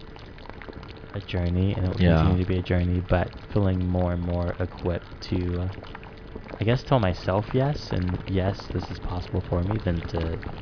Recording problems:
high frequencies cut off; noticeable; nothing above 5.5 kHz
household noises; noticeable; throughout; 15 dB below the speech

